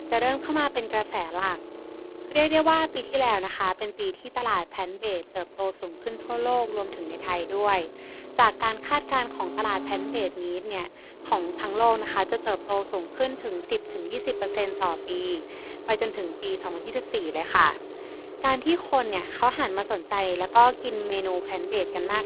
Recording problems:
phone-call audio; poor line; nothing above 4 kHz
traffic noise; noticeable; throughout; 15 dB below the speech

